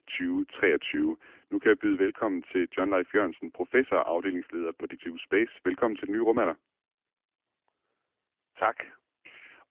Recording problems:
phone-call audio; nothing above 3 kHz

